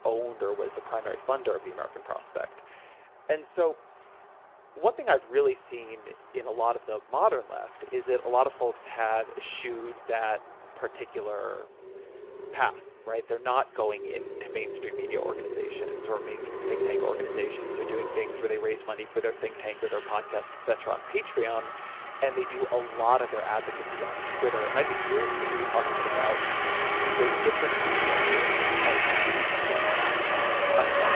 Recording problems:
phone-call audio
traffic noise; very loud; throughout; 3 dB above the speech

